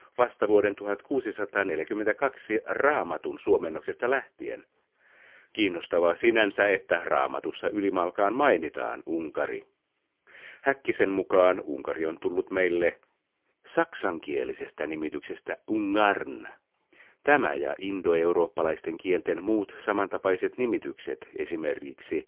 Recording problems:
phone-call audio; poor line; nothing above 3.5 kHz

